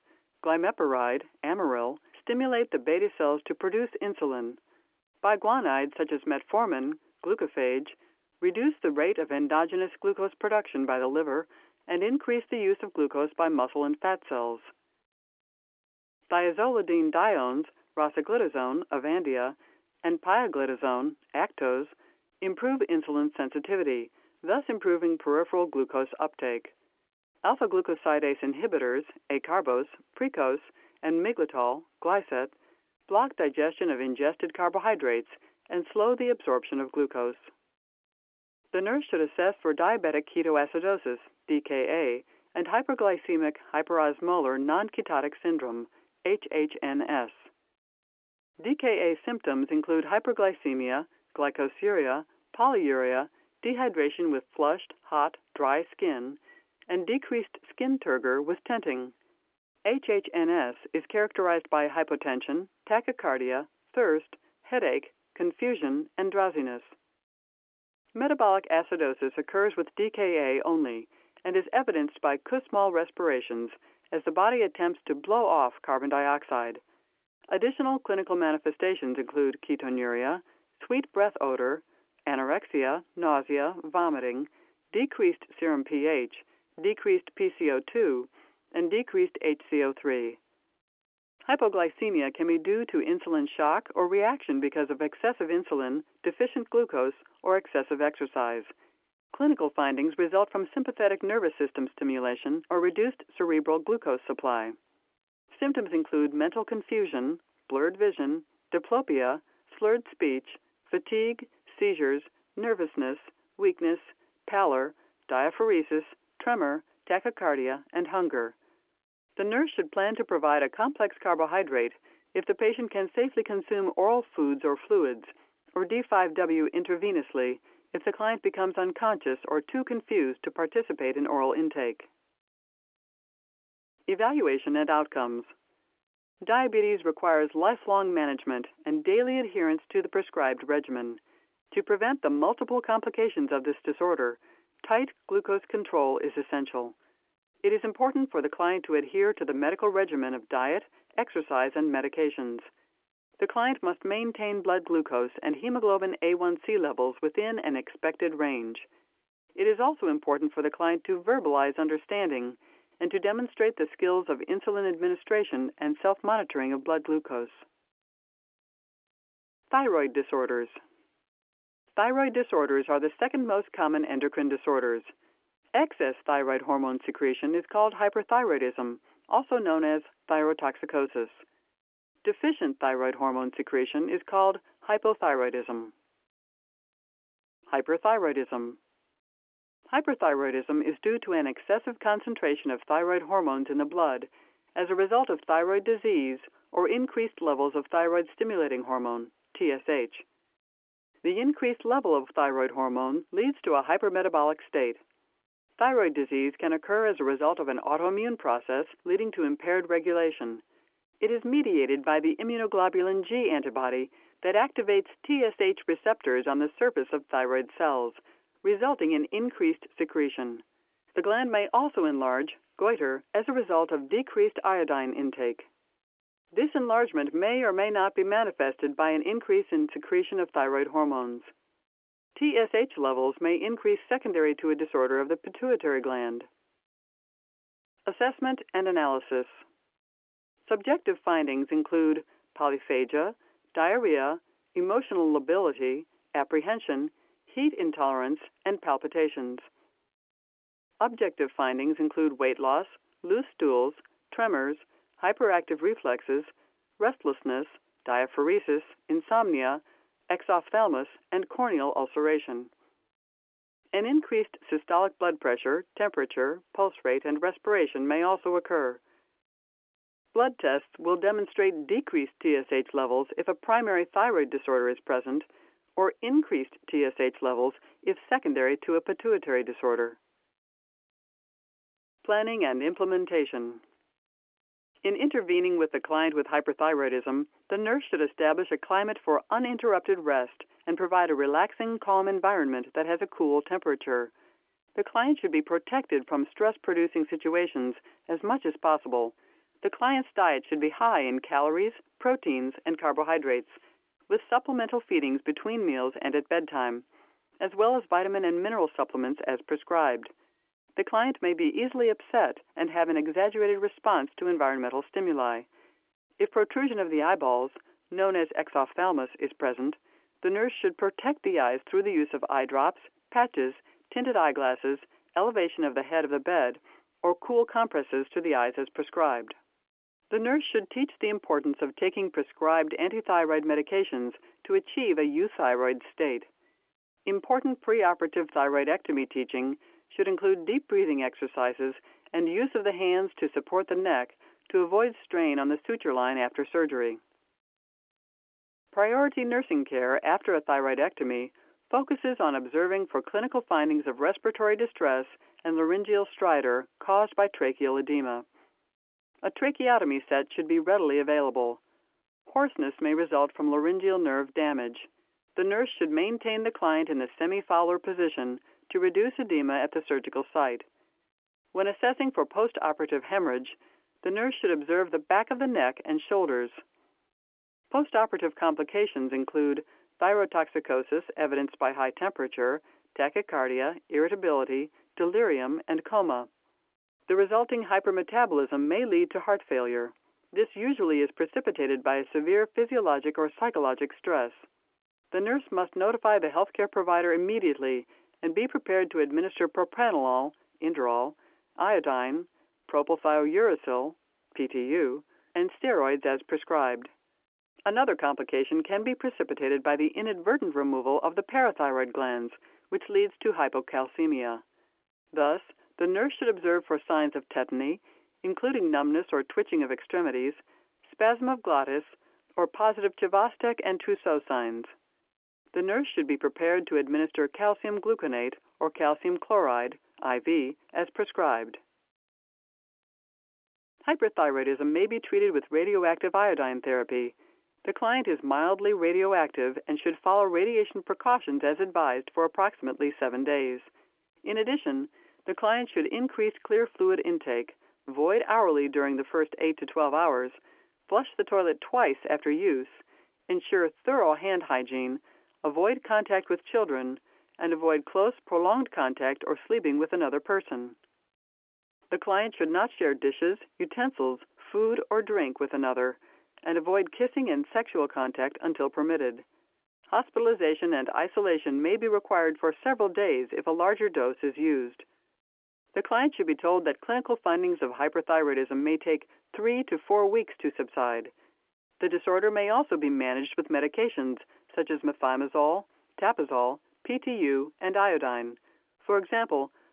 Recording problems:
phone-call audio

